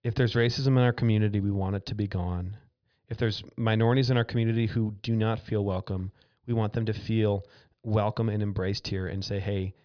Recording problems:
high frequencies cut off; noticeable; nothing above 5.5 kHz

